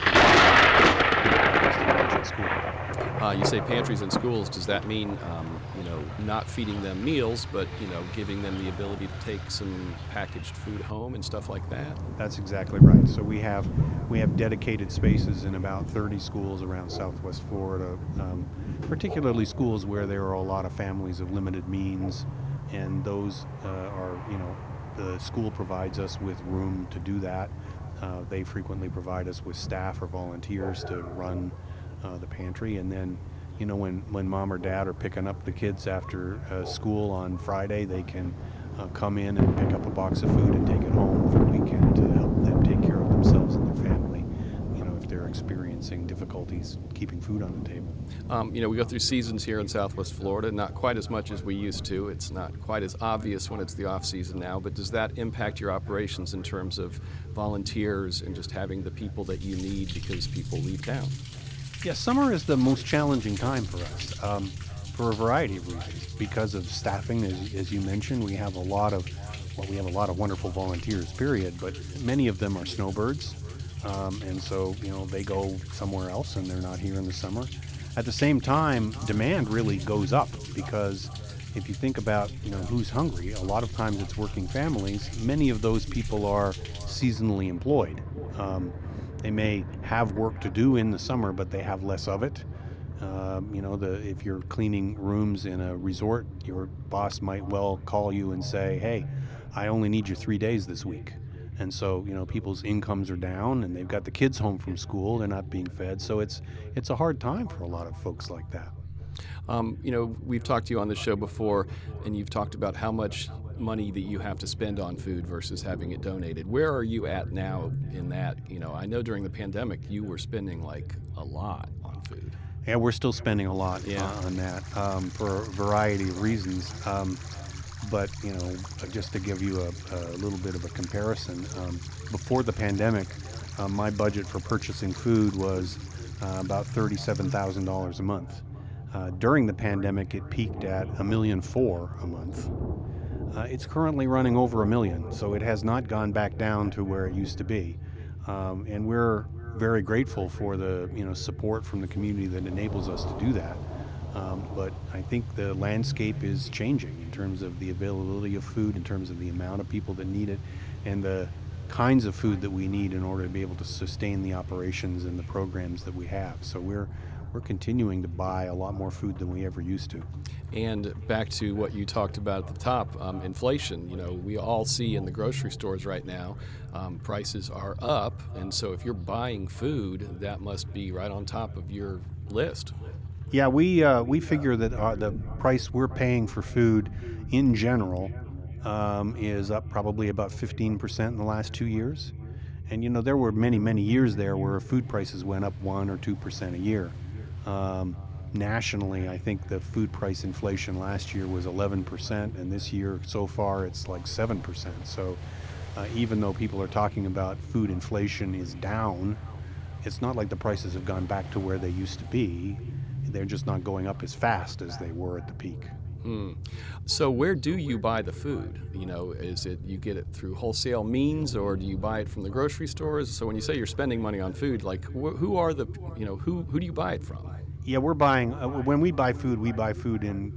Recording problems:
high frequencies cut off; noticeable; nothing above 8 kHz
echo of what is said; faint; throughout; 450 ms later, 20 dB below the speech
rain or running water; very loud; throughout; 1 dB above the speech
low rumble; noticeable; throughout; 20 dB below the speech

